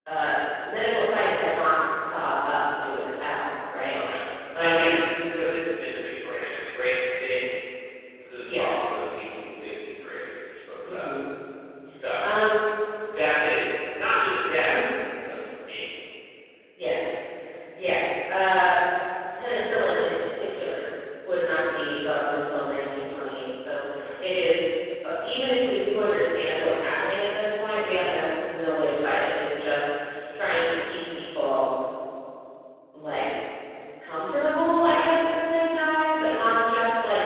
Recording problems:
room echo; strong; dies away in 2.8 s
off-mic speech; far
phone-call audio

